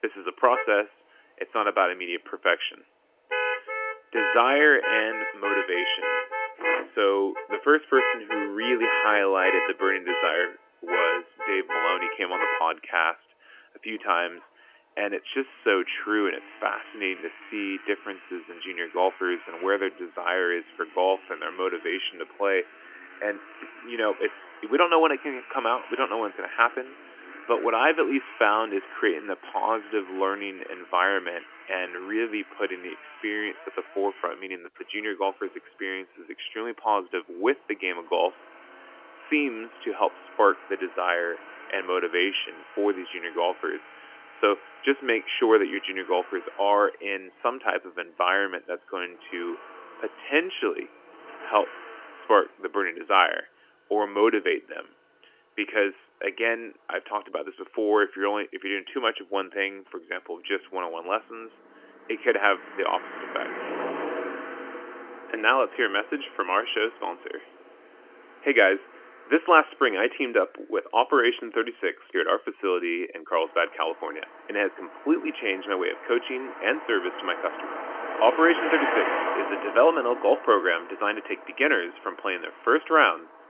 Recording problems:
phone-call audio; nothing above 3 kHz
traffic noise; loud; throughout; 7 dB below the speech

